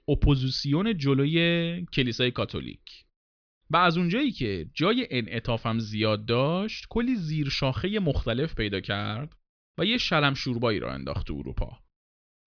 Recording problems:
high frequencies cut off; noticeable; nothing above 5.5 kHz

